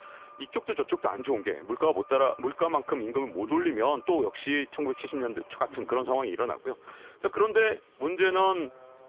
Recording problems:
phone-call audio; poor line; nothing above 3.5 kHz
traffic noise; faint; throughout; 25 dB below the speech

